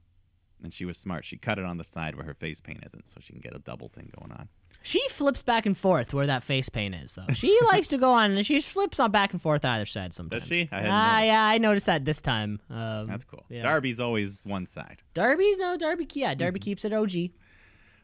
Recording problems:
high frequencies cut off; severe; nothing above 4 kHz

